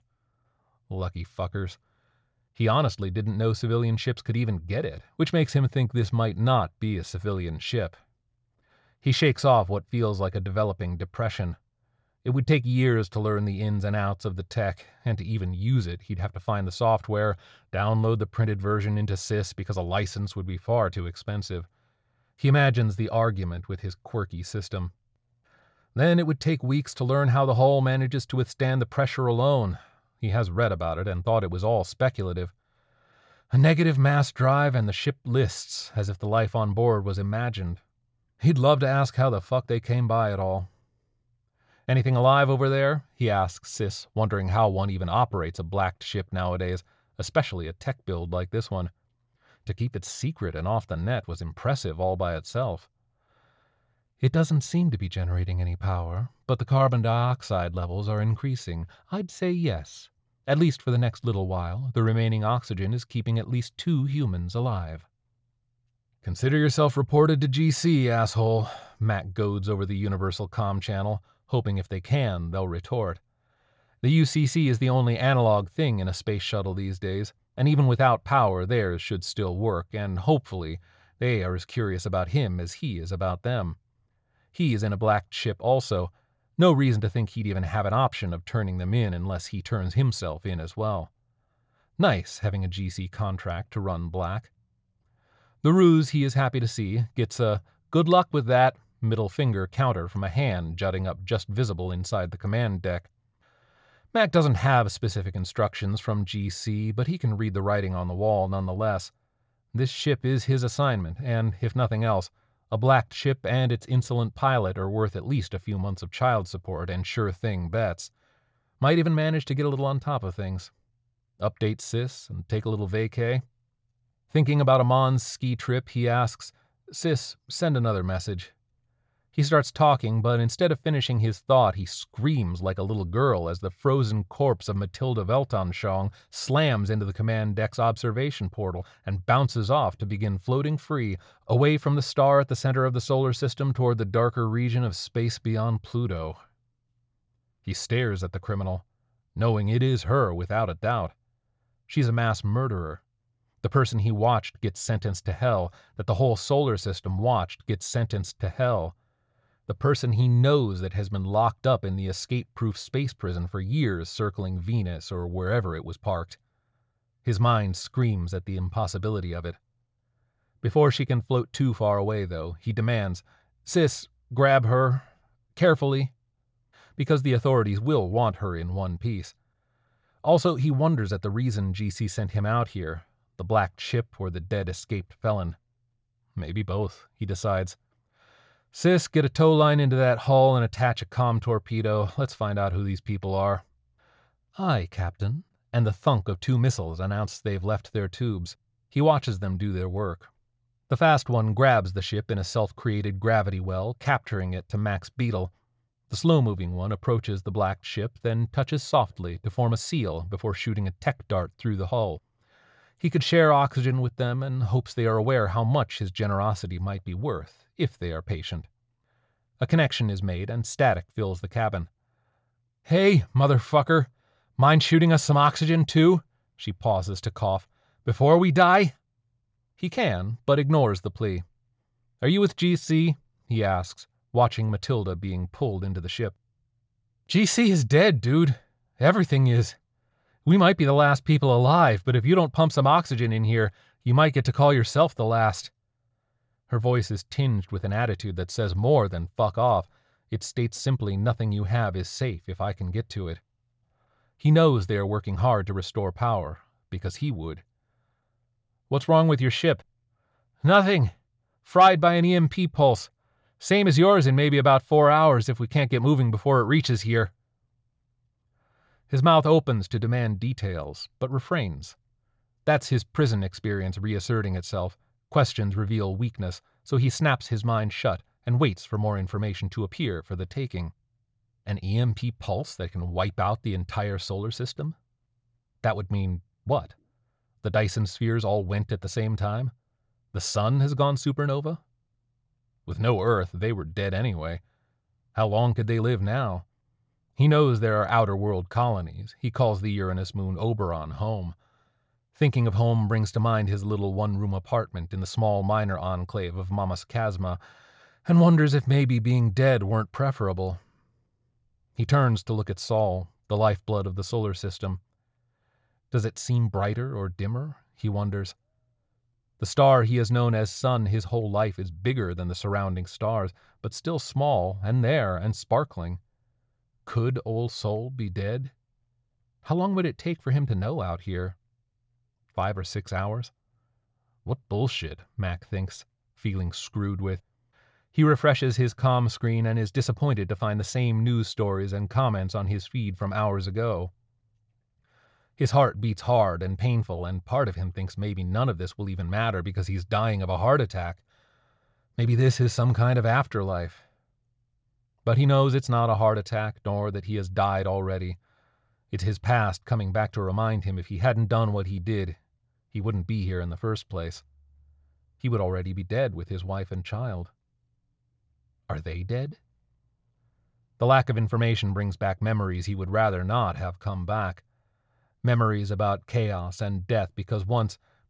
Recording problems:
high frequencies cut off; noticeable; nothing above 8 kHz

